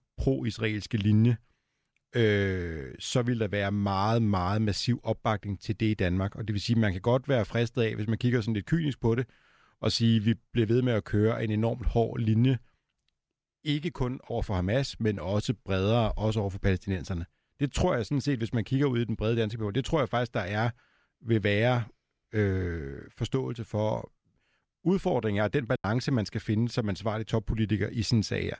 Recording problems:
high frequencies cut off; noticeable; nothing above 8 kHz
choppy; occasionally; at 26 s; 5% of the speech affected

